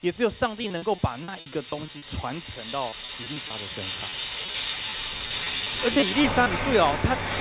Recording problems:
high frequencies cut off; severe; nothing above 4 kHz
rain or running water; loud; throughout; 3 dB below the speech
choppy; very; from 0.5 to 2 s, at 2.5 s and at 6 s; 16% of the speech affected
alarm; faint; from 5 to 6 s; peak 20 dB below the speech

